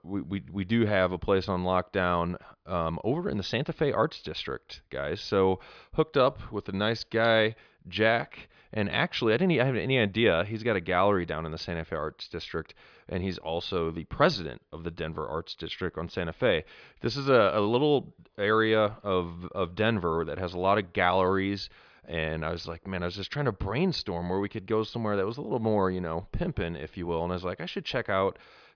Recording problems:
high frequencies cut off; noticeable; nothing above 5.5 kHz

